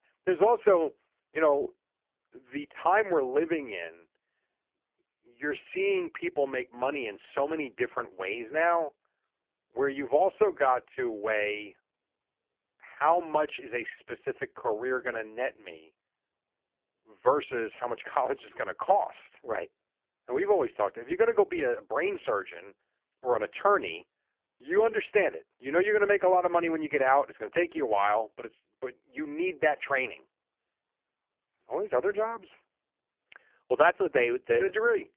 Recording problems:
phone-call audio; poor line

